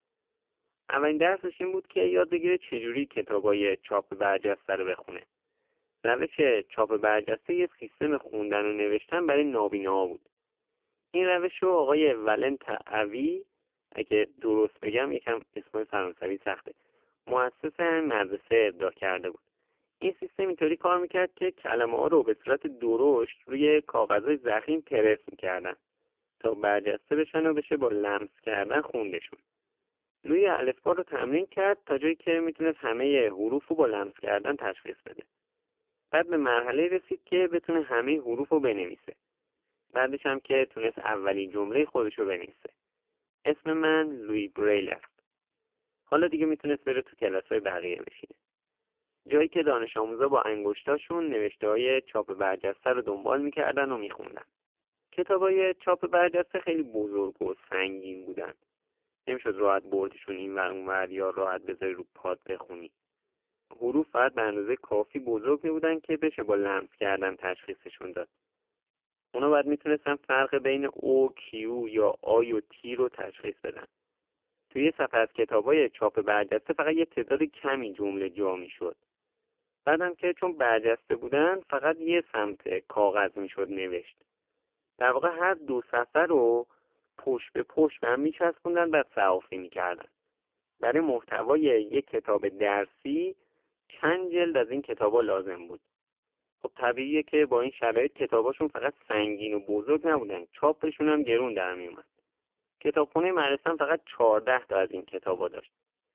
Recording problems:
phone-call audio; poor line; nothing above 3 kHz

